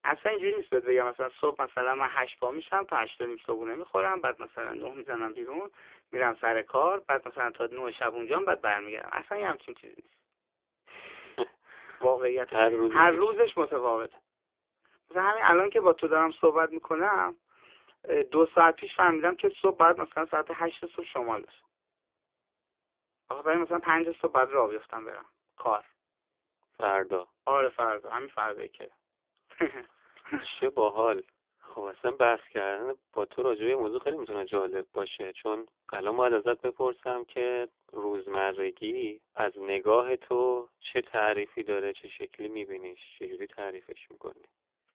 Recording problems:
phone-call audio; poor line; nothing above 3.5 kHz

